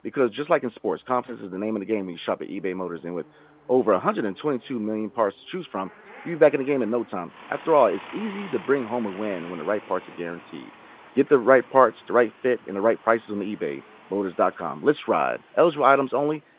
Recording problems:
phone-call audio
traffic noise; faint; throughout; 20 dB below the speech

